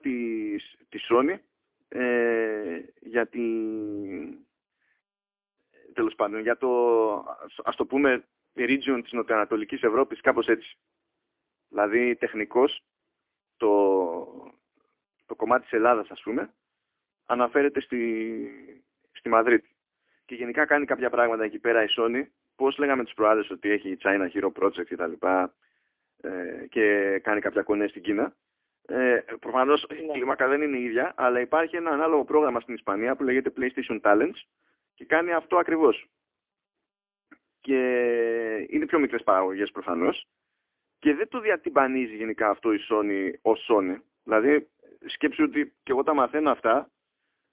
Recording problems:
phone-call audio; poor line; nothing above 3.5 kHz

